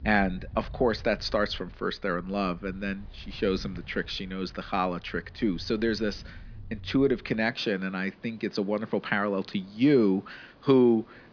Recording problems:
high frequencies cut off; noticeable; nothing above 5.5 kHz
rain or running water; noticeable; throughout; 20 dB below the speech

